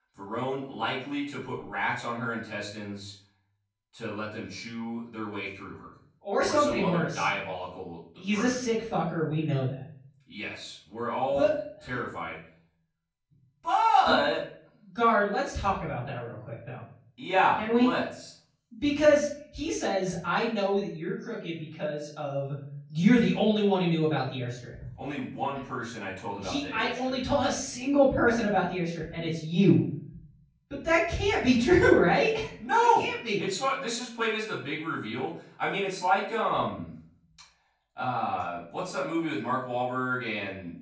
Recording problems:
off-mic speech; far
room echo; noticeable; dies away in 0.5 s
high frequencies cut off; noticeable; nothing above 8 kHz

